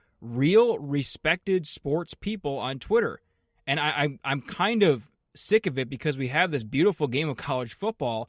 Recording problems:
high frequencies cut off; severe; nothing above 4 kHz

